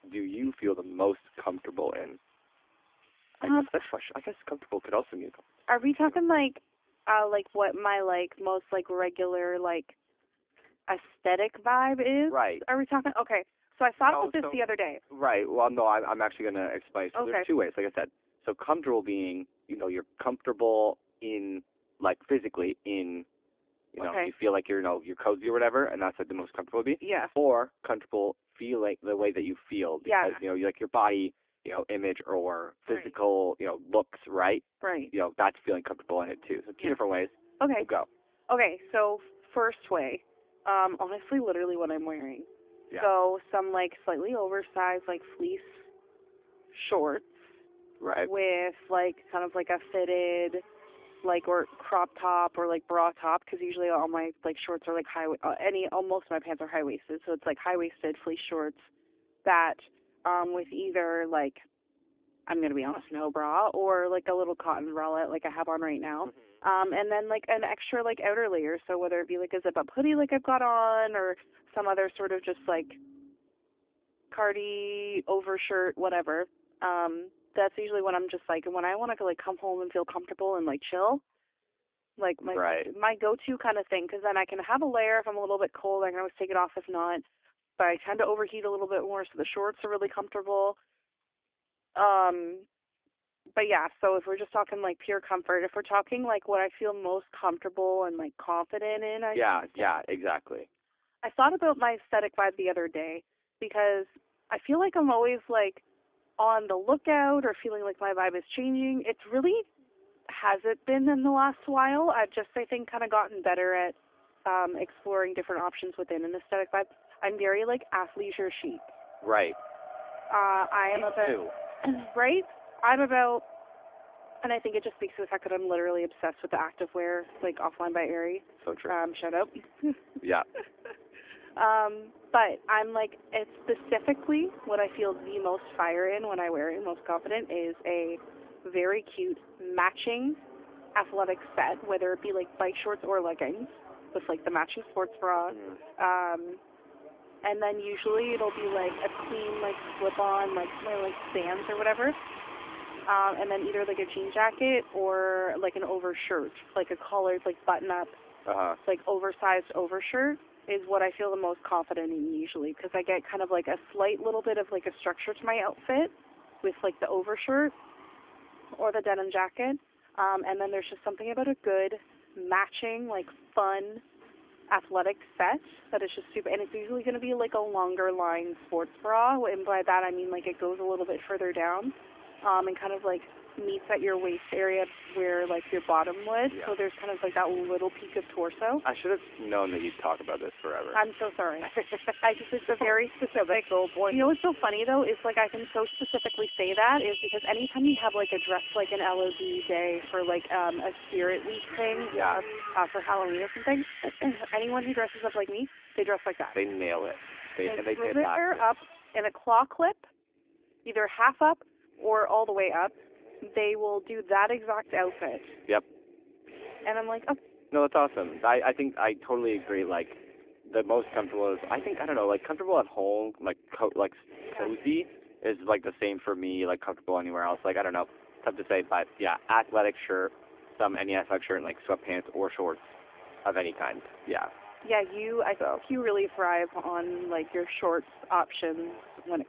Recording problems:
phone-call audio
traffic noise; noticeable; throughout; 15 dB below the speech

